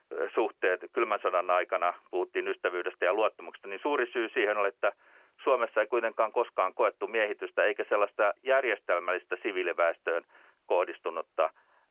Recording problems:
phone-call audio

